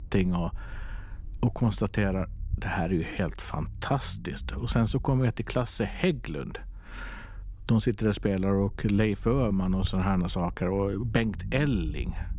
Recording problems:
high frequencies cut off; severe; nothing above 4 kHz
low rumble; faint; throughout; 25 dB below the speech

